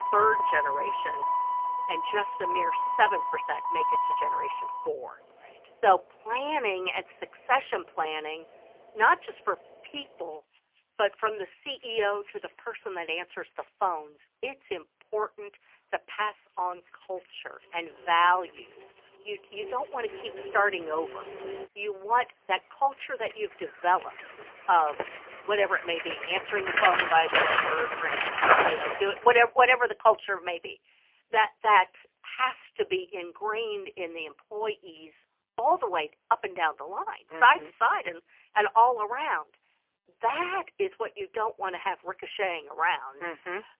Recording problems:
phone-call audio; poor line; nothing above 3 kHz
traffic noise; loud; until 29 s; 1 dB below the speech

